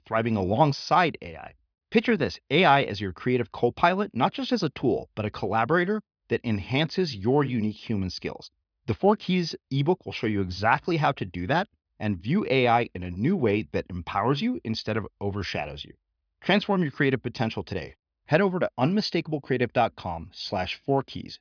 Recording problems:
high frequencies cut off; noticeable; nothing above 5.5 kHz

